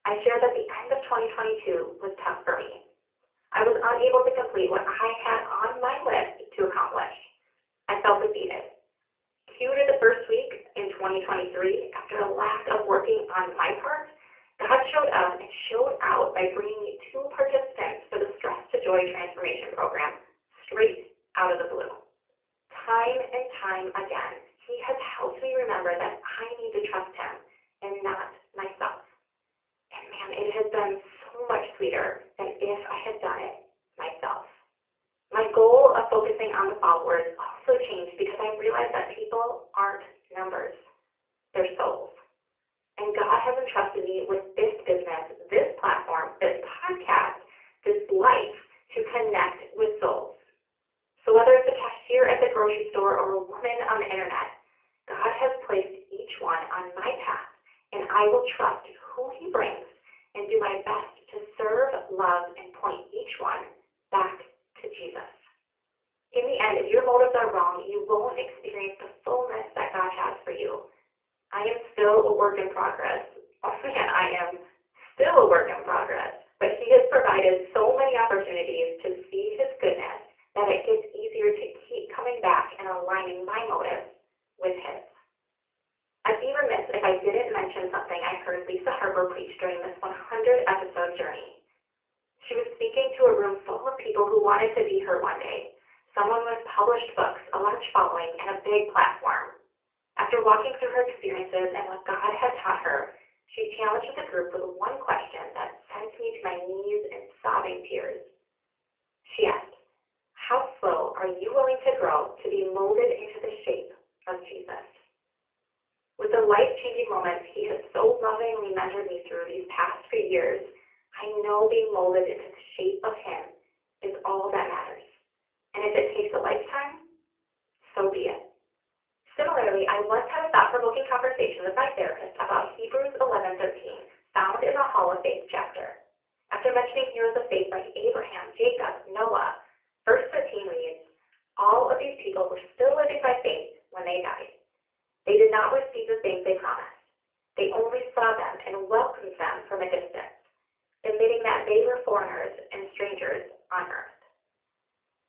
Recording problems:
off-mic speech; far
room echo; slight; dies away in 0.4 s
phone-call audio; nothing above 3 kHz

